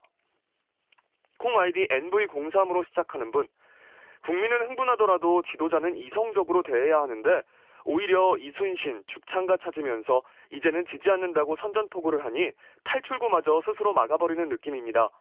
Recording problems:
thin; very; fading below 300 Hz
phone-call audio; nothing above 3 kHz

